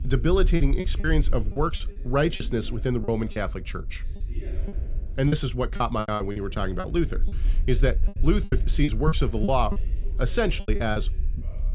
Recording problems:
high frequencies cut off; severe; nothing above 4 kHz
low rumble; noticeable; throughout; 20 dB below the speech
voice in the background; faint; throughout; 20 dB below the speech
choppy; very; 12% of the speech affected

